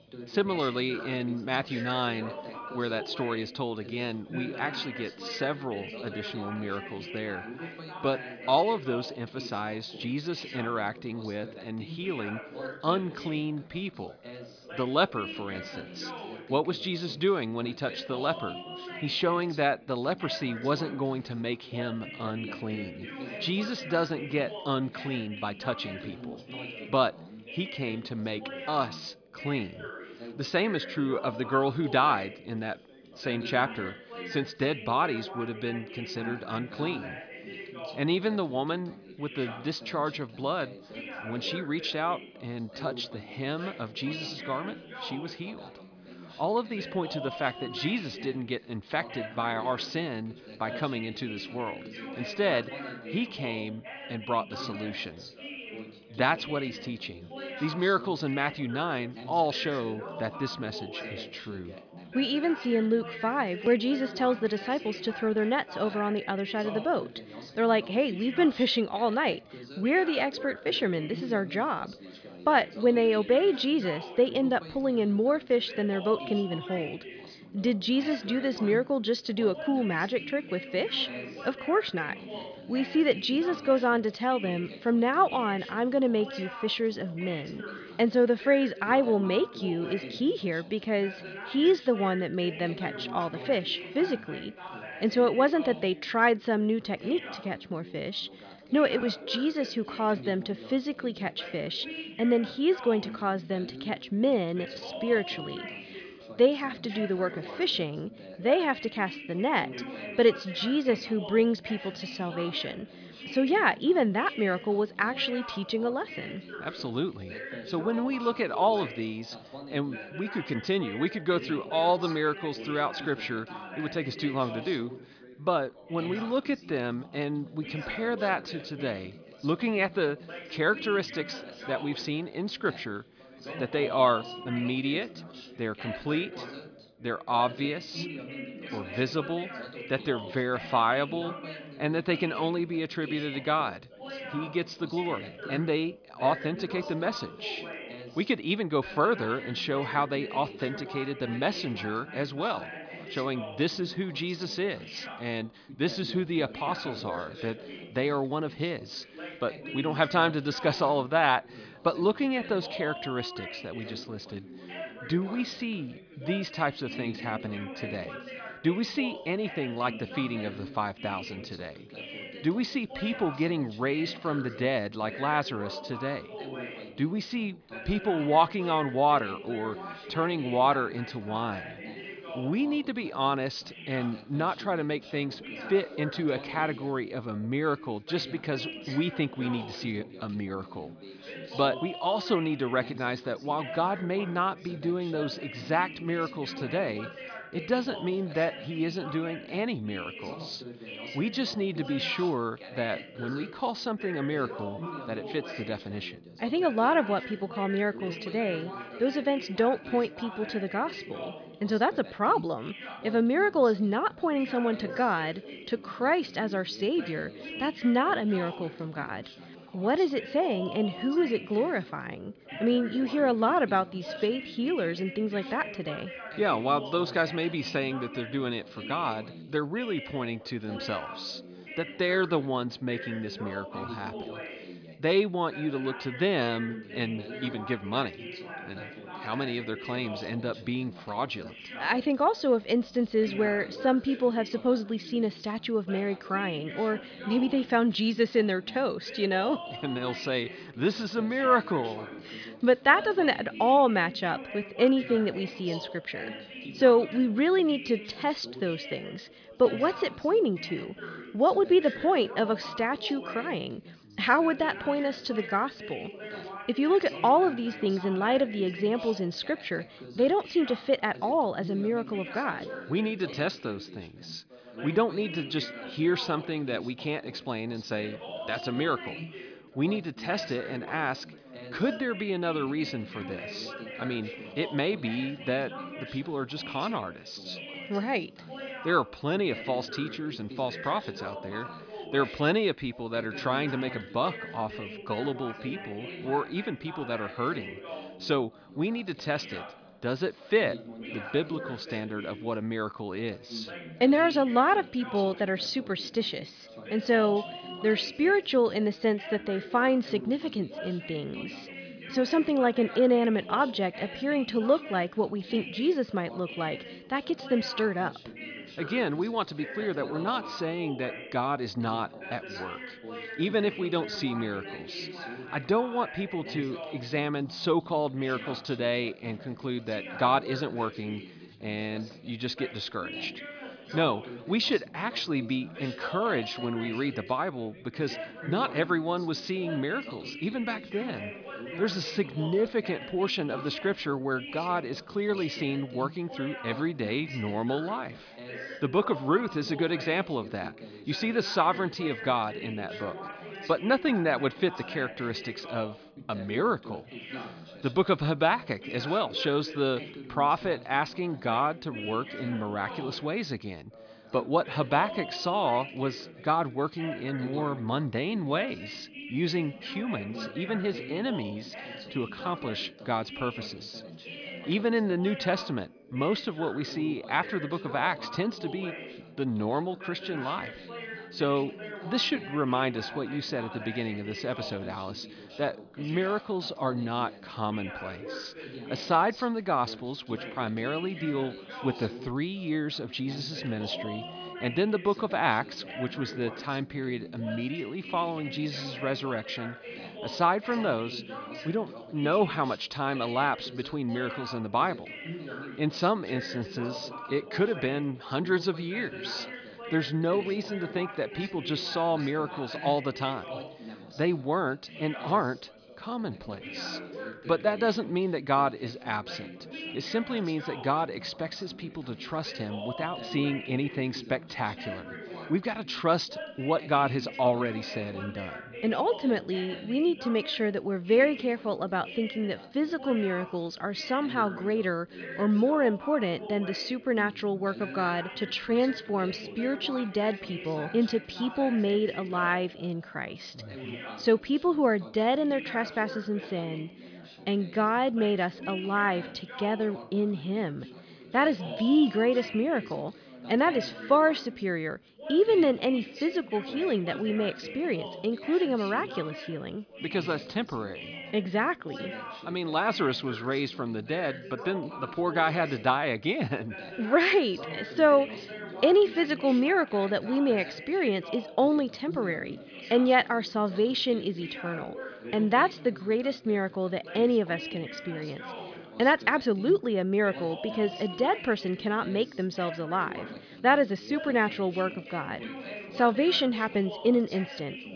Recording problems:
high frequencies cut off; noticeable; nothing above 5.5 kHz
background chatter; noticeable; throughout; 3 voices, 10 dB below the speech

